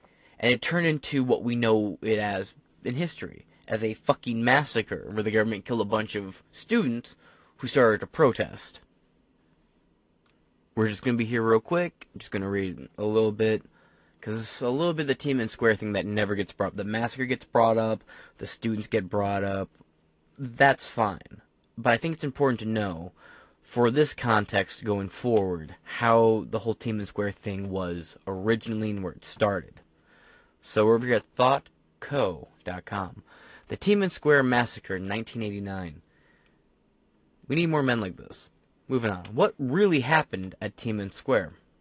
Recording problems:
high frequencies cut off; severe; nothing above 4 kHz
garbled, watery; slightly

